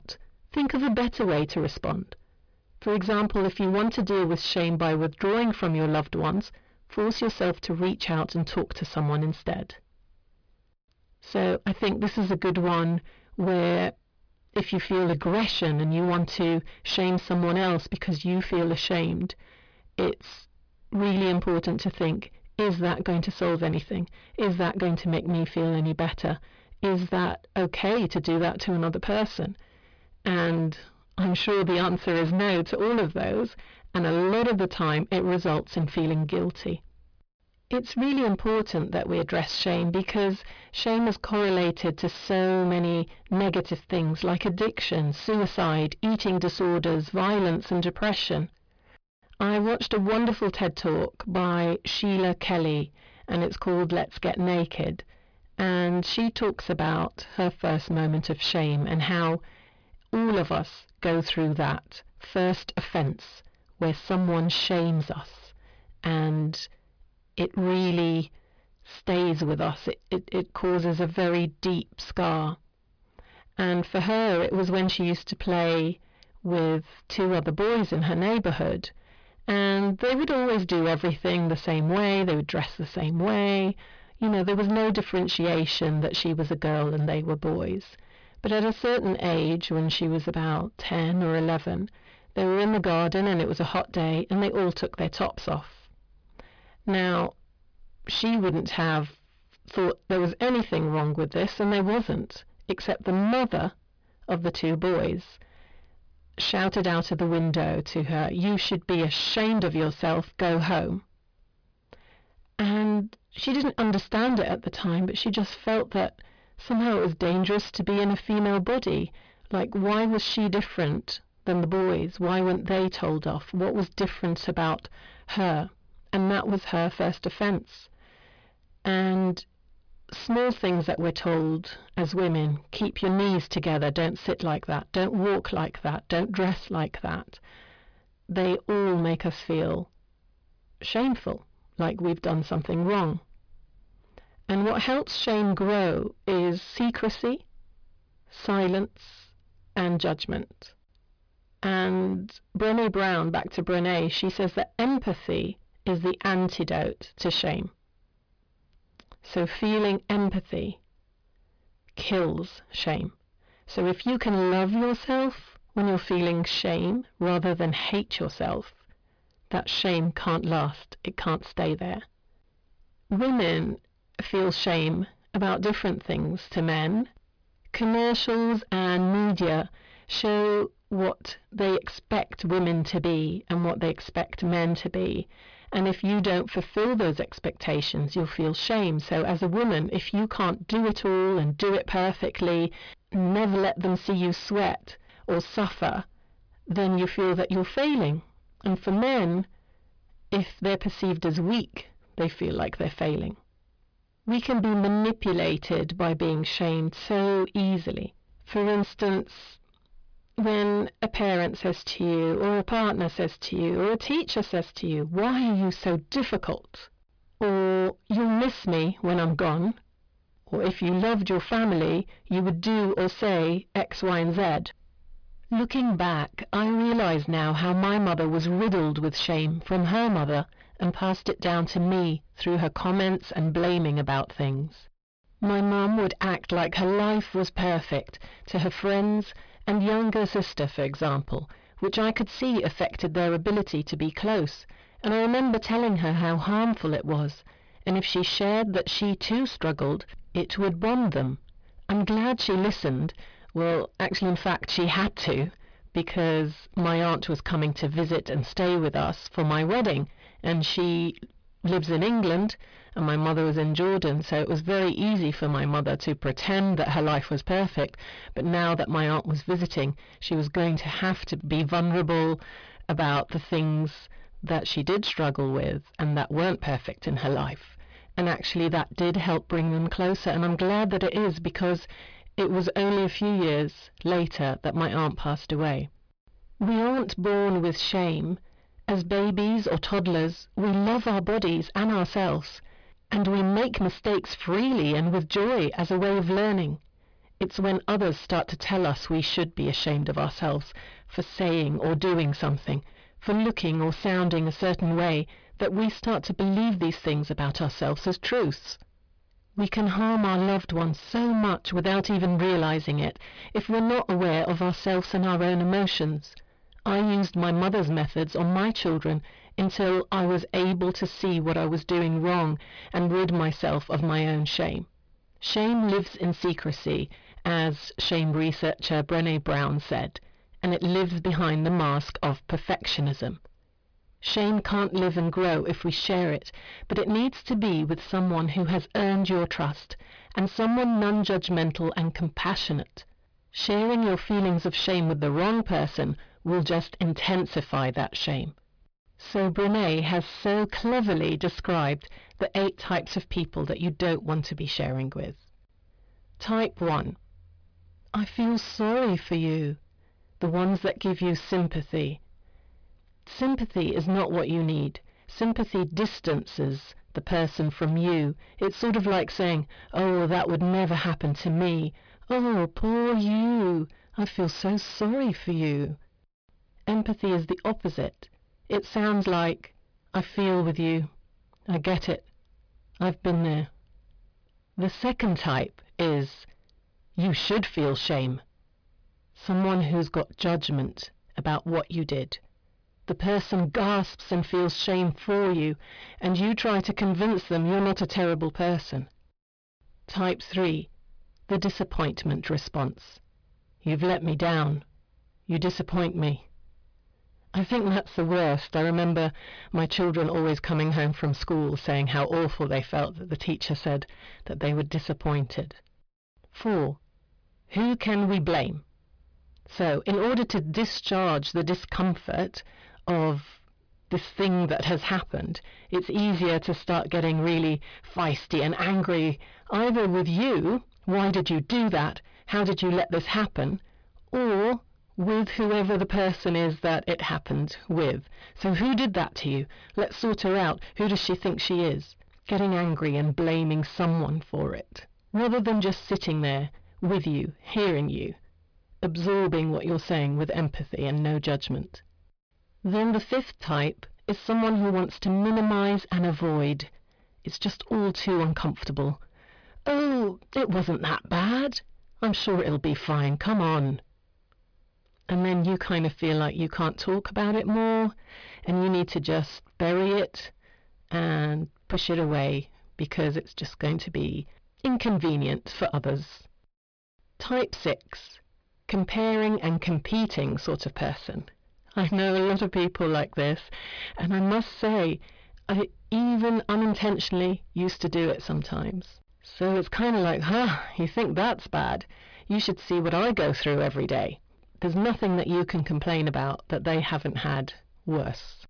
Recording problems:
distortion; heavy; 22% of the sound clipped
high frequencies cut off; noticeable; nothing above 5.5 kHz

